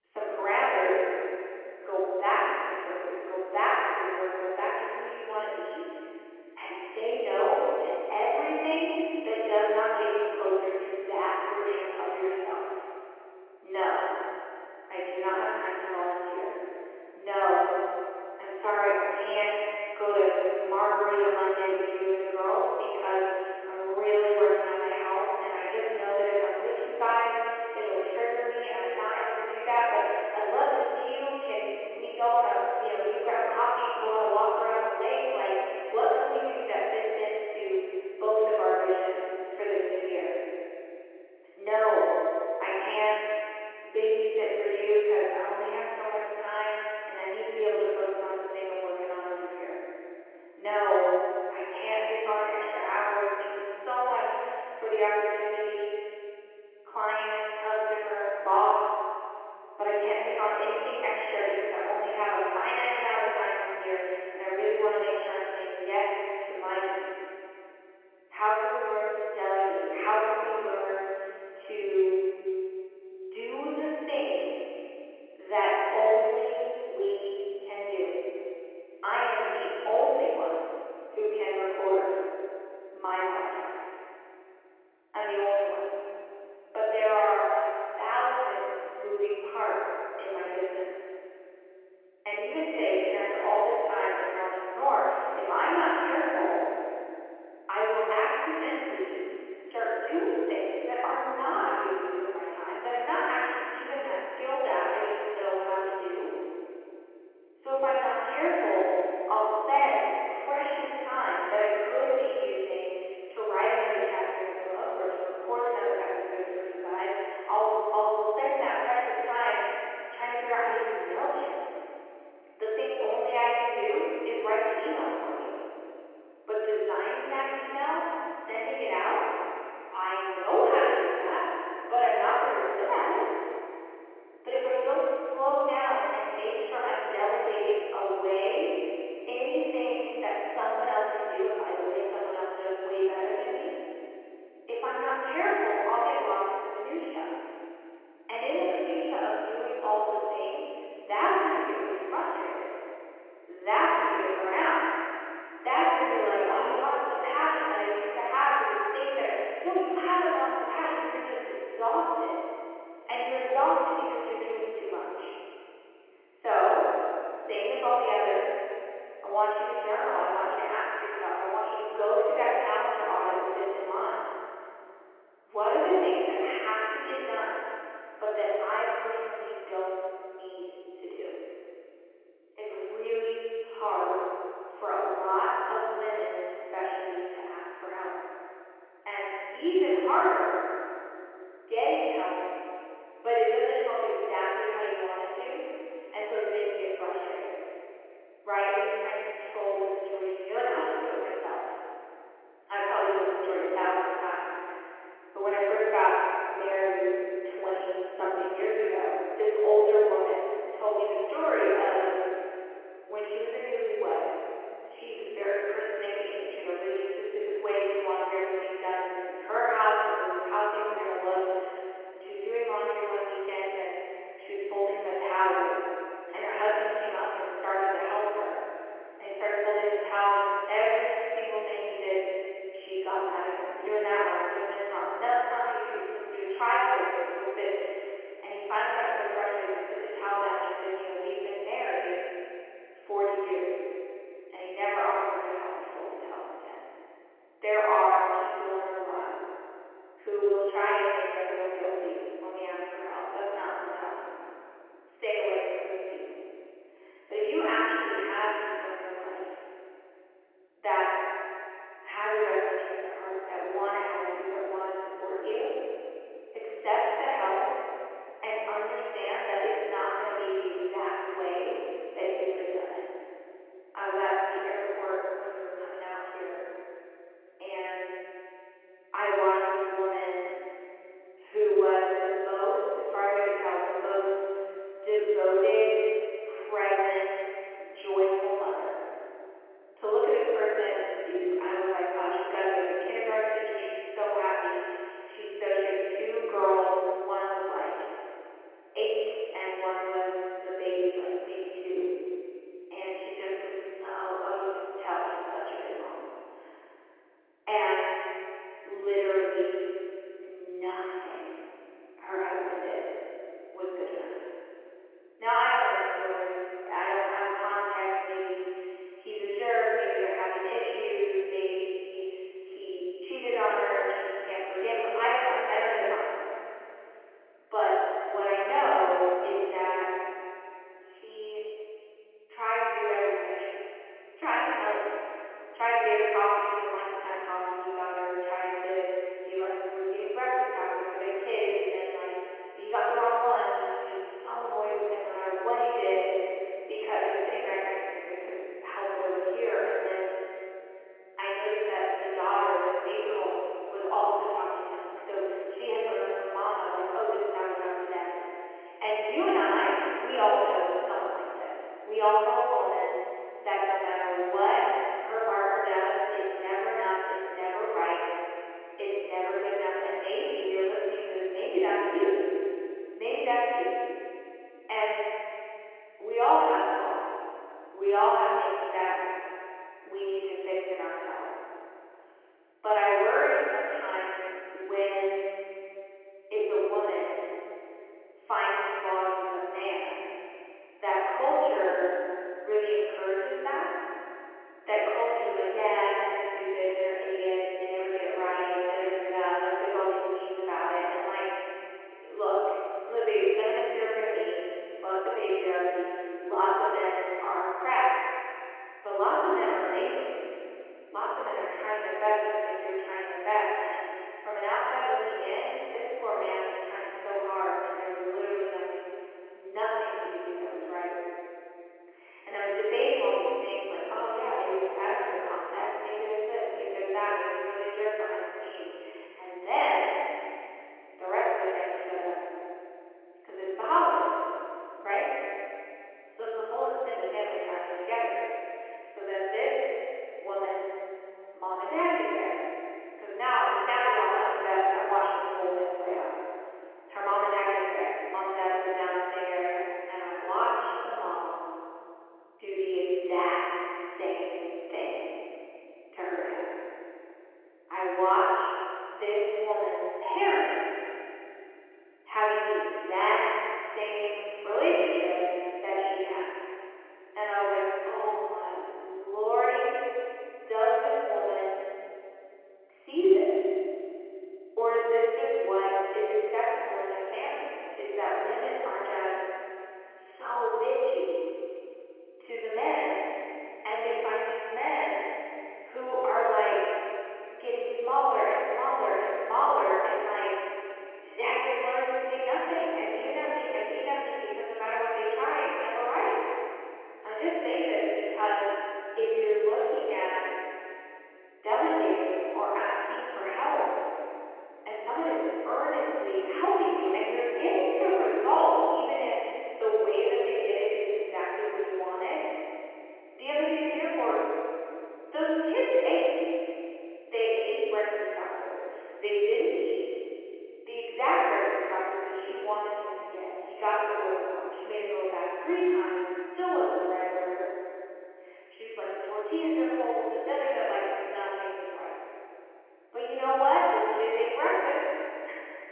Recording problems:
room echo; strong; dies away in 3 s
off-mic speech; far
muffled; very; fading above 3 kHz
phone-call audio

